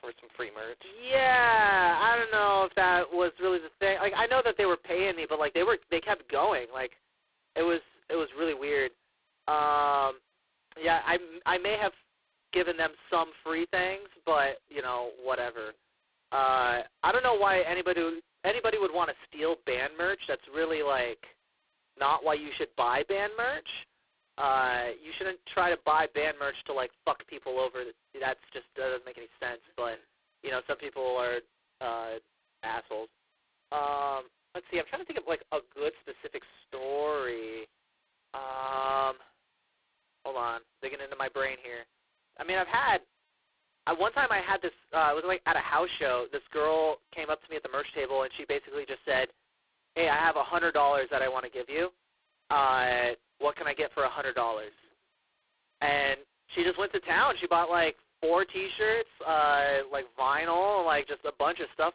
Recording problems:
phone-call audio; poor line; nothing above 4 kHz

